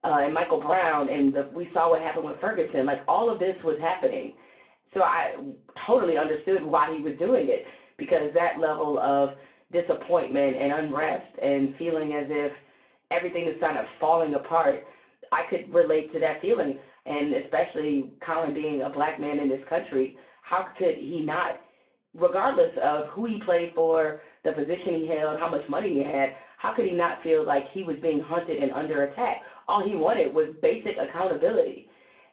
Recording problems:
off-mic speech; far
room echo; slight; dies away in 0.3 s
phone-call audio

